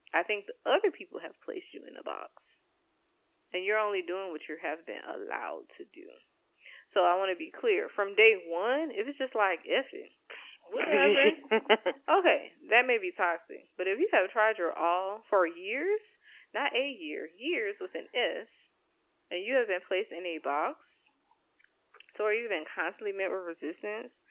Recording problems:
phone-call audio; nothing above 3 kHz

